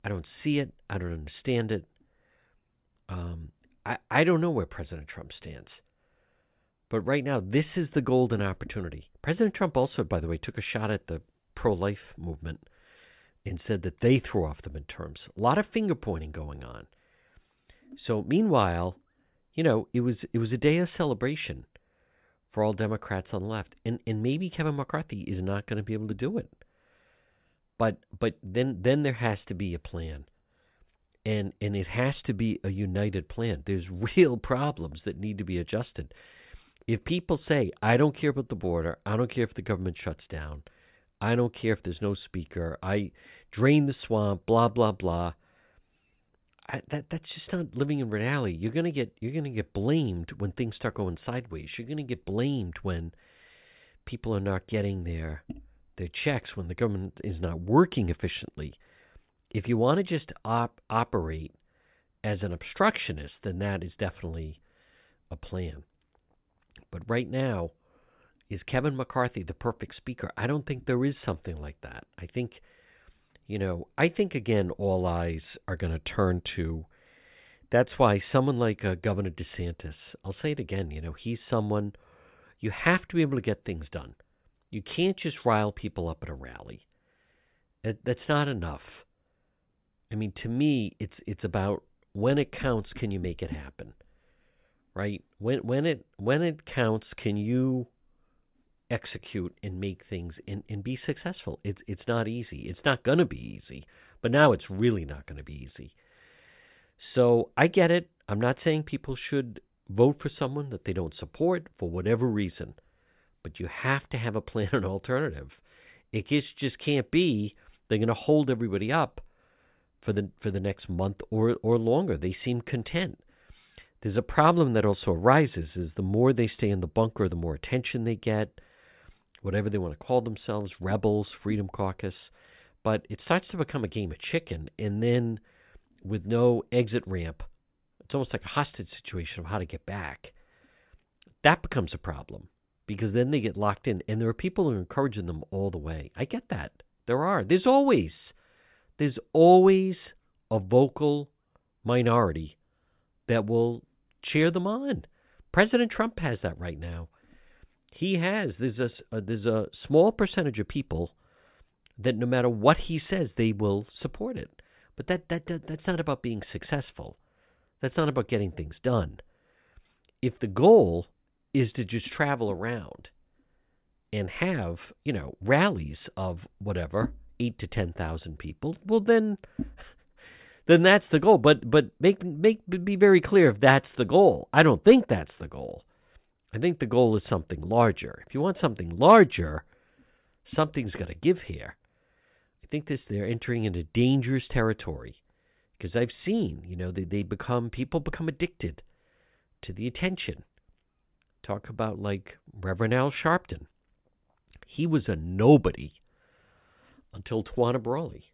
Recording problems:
high frequencies cut off; severe; nothing above 4 kHz

